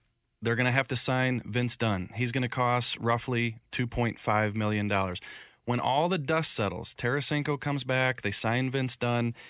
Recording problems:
high frequencies cut off; severe; nothing above 4 kHz

